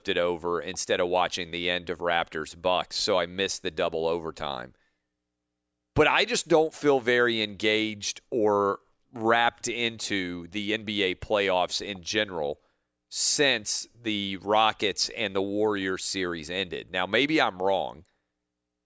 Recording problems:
high frequencies cut off; noticeable; nothing above 8 kHz

